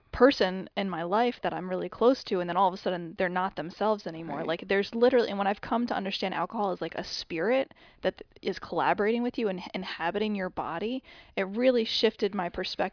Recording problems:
high frequencies cut off; noticeable; nothing above 5.5 kHz

